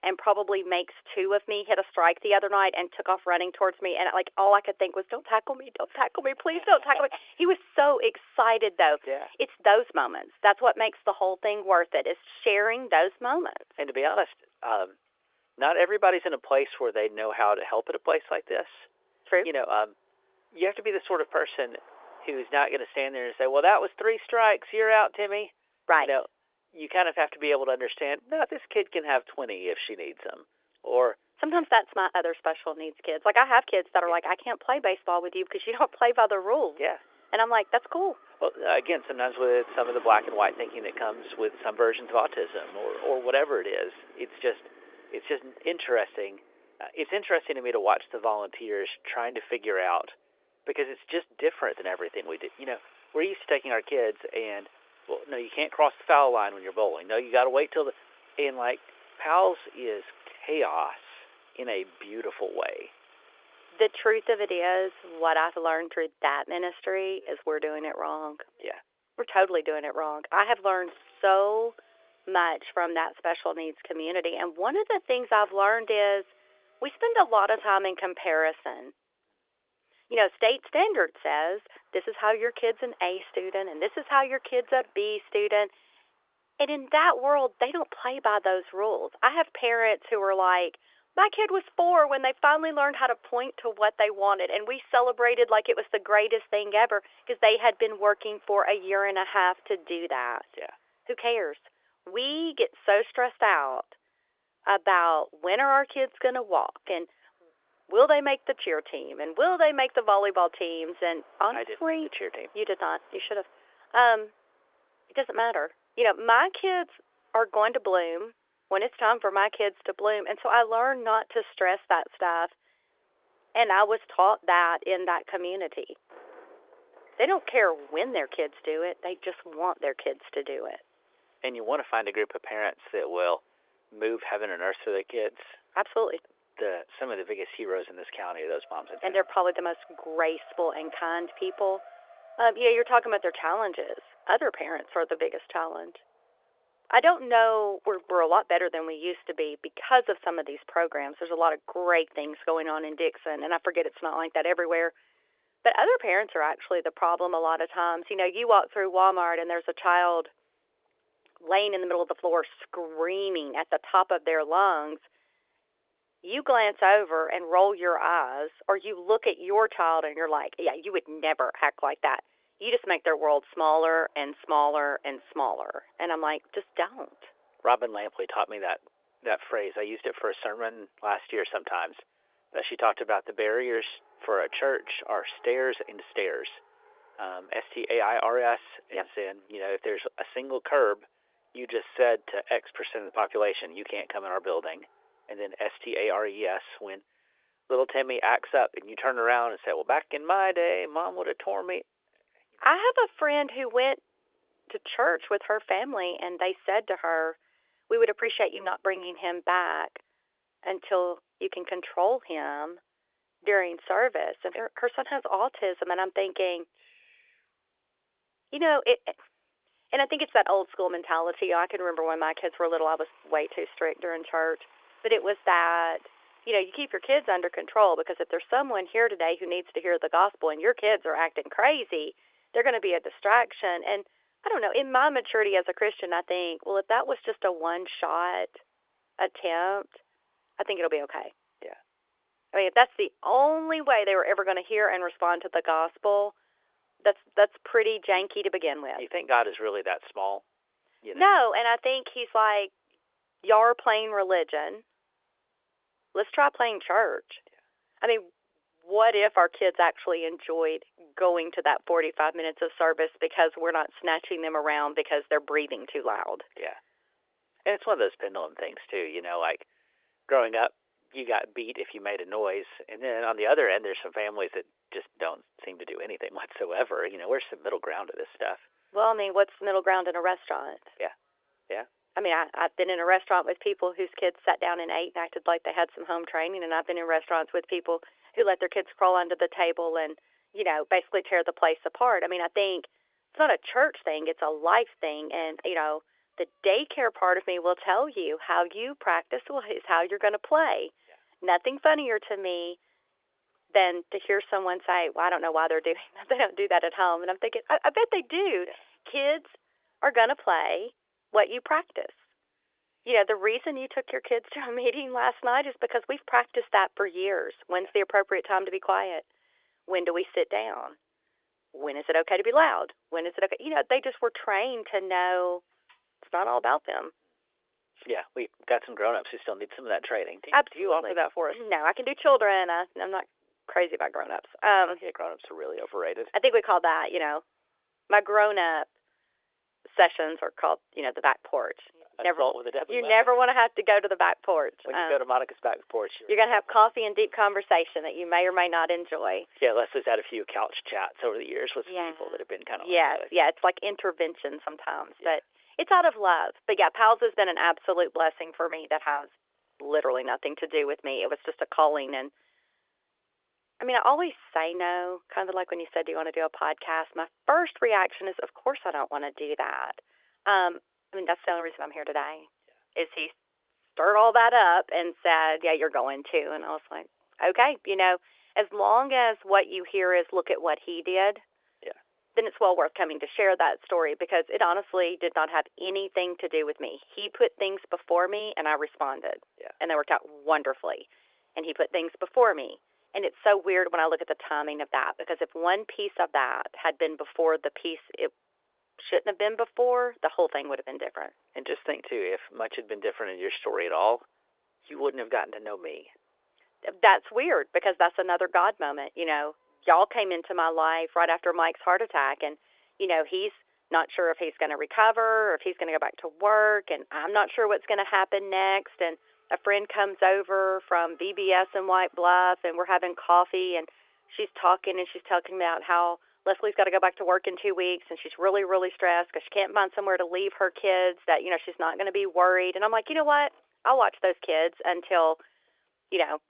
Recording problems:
phone-call audio; nothing above 3.5 kHz
traffic noise; faint; throughout; 30 dB below the speech

